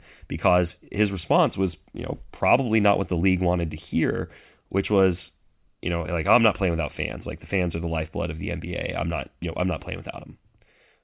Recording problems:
high frequencies cut off; severe; nothing above 4 kHz

